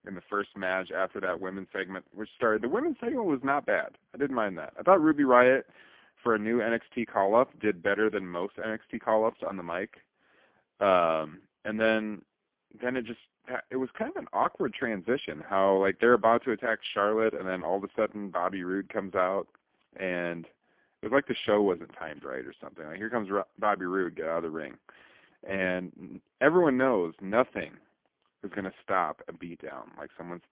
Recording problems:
phone-call audio; poor line; nothing above 3.5 kHz

